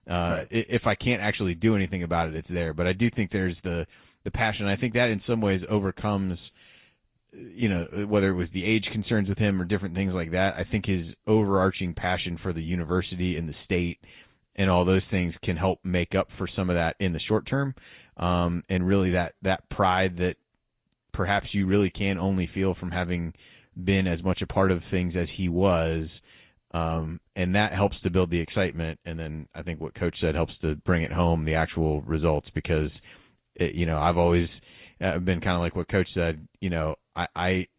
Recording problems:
high frequencies cut off; severe; nothing above 4 kHz
garbled, watery; slightly

